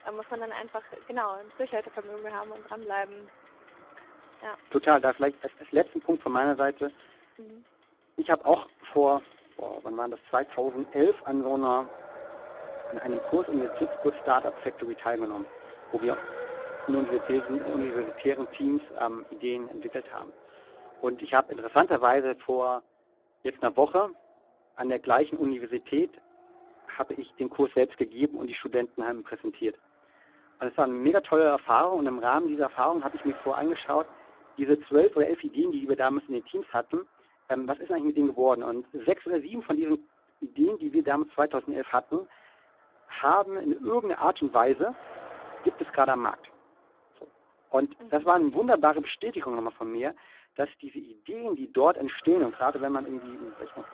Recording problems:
phone-call audio; poor line
traffic noise; noticeable; throughout; 15 dB below the speech

